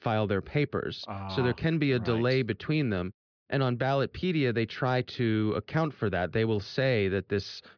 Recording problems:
high frequencies cut off; noticeable; nothing above 5.5 kHz

